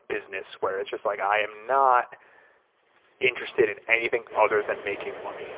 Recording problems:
phone-call audio; poor line
traffic noise; noticeable; from 3 s on; 15 dB below the speech

